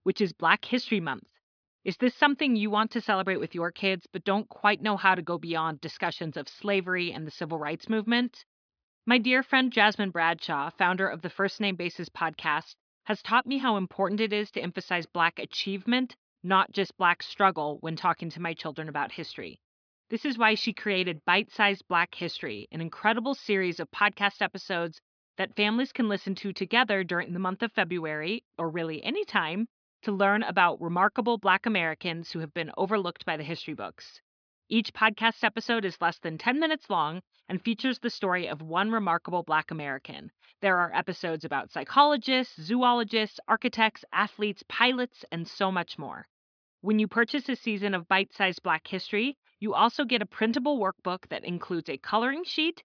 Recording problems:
high frequencies cut off; noticeable; nothing above 5.5 kHz

